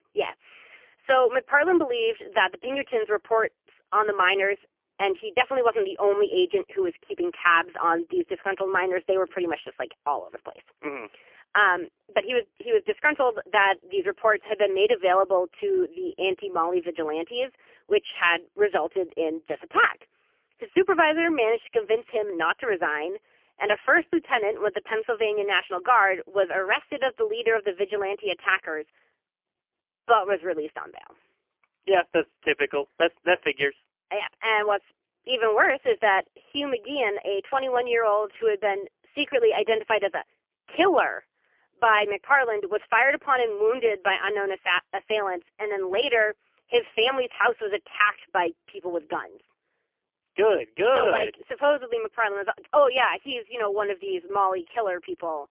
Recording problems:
phone-call audio; poor line; nothing above 3 kHz

